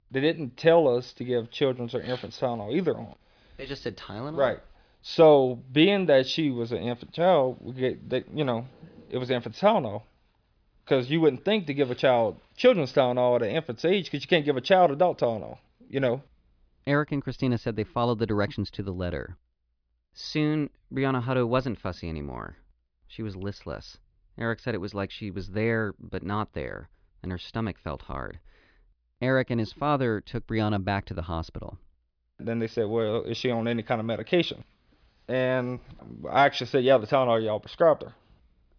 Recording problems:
high frequencies cut off; noticeable; nothing above 5.5 kHz

